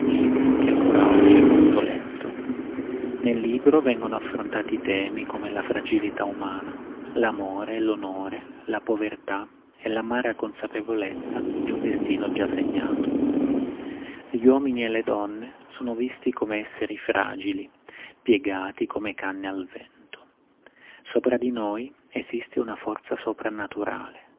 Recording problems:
phone-call audio; poor line; nothing above 3 kHz
traffic noise; very loud; throughout; 4 dB above the speech

